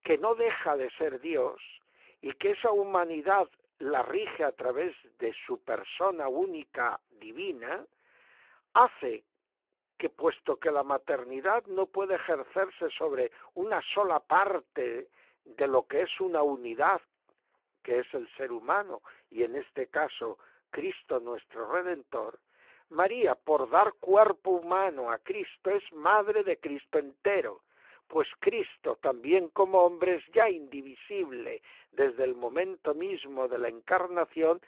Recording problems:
phone-call audio

